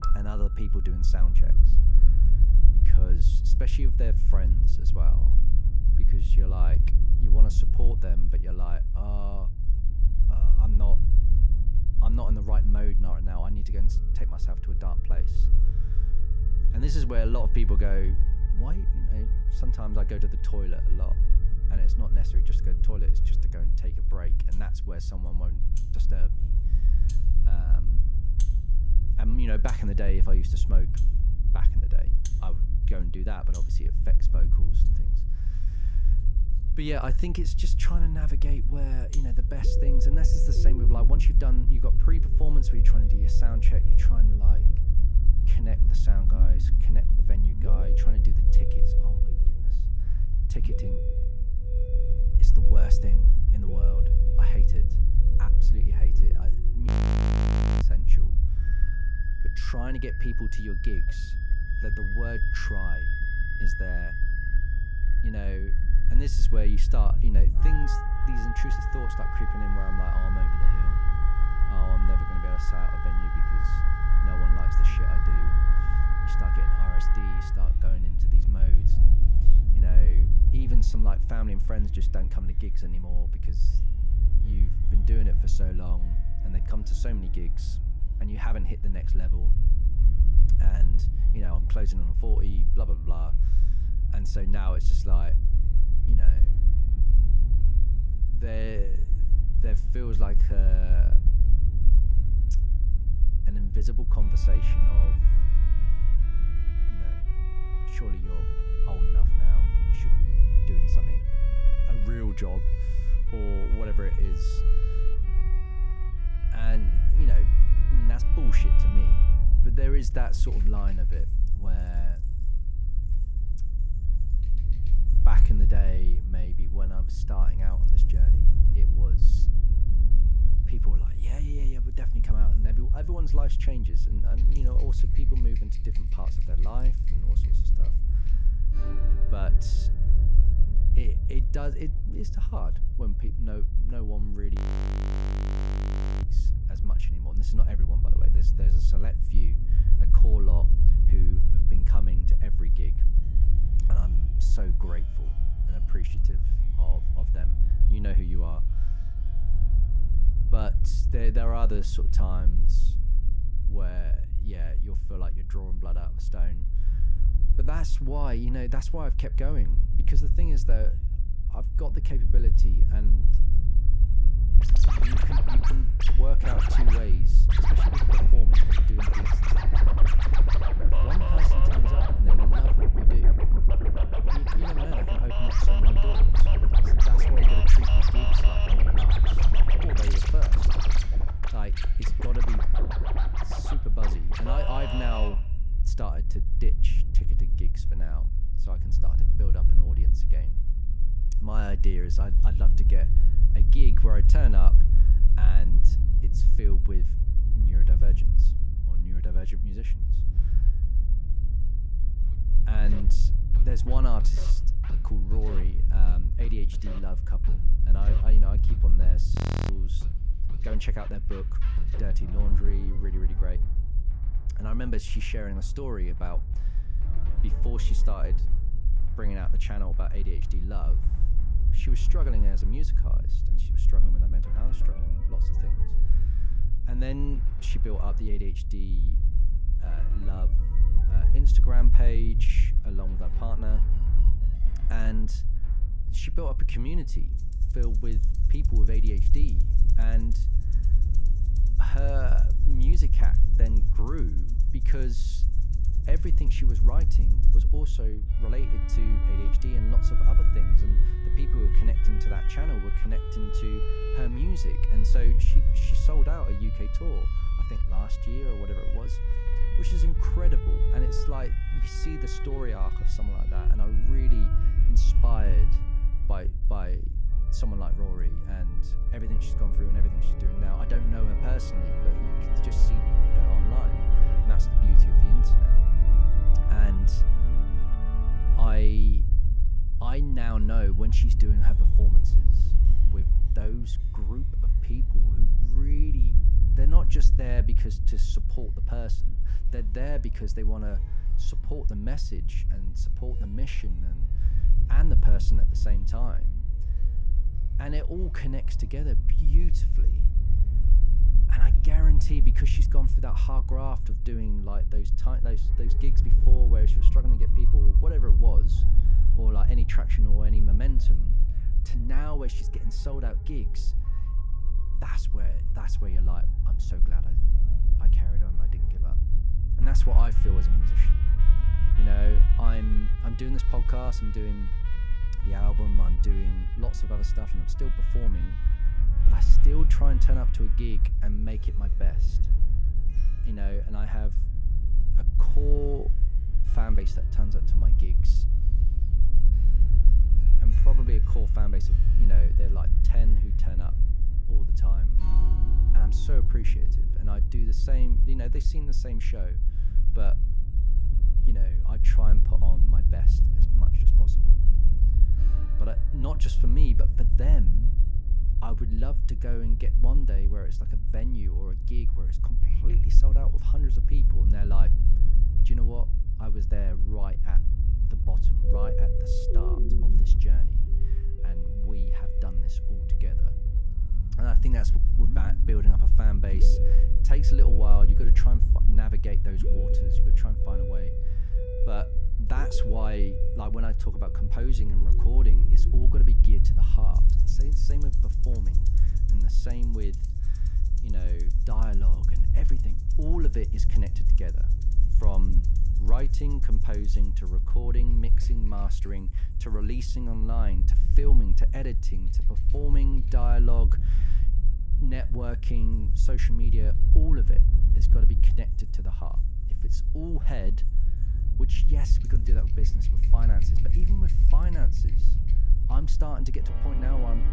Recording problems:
high frequencies cut off; noticeable; nothing above 8 kHz
background music; loud; throughout; 3 dB below the speech
low rumble; loud; throughout; 5 dB below the speech
audio freezing; at 57 s for 1 s, at 2:25 for 1.5 s and at 3:39

